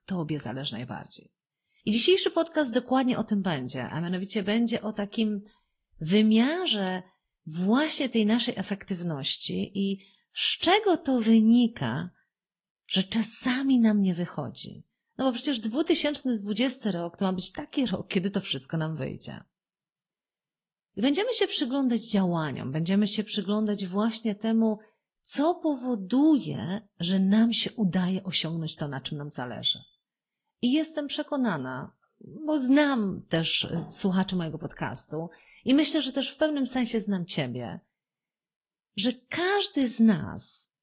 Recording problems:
high frequencies cut off; severe; nothing above 4 kHz
garbled, watery; slightly

